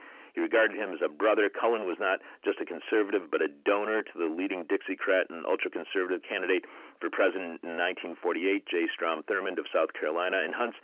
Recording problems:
distortion; heavy; 10% of the sound clipped
phone-call audio; nothing above 3 kHz

